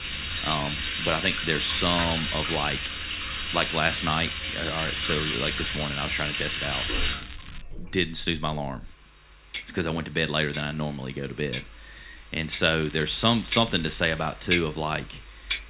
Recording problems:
high frequencies cut off; severe; nothing above 4 kHz
household noises; loud; throughout; 2 dB below the speech
crackling; noticeable; from 5 to 7.5 s and from 13 to 14 s; 20 dB below the speech

